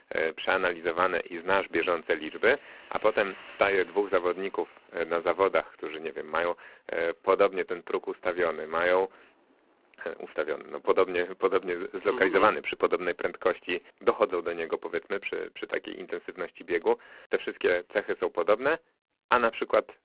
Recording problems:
phone-call audio; poor line; nothing above 4 kHz
traffic noise; faint; until 14 s; 25 dB below the speech

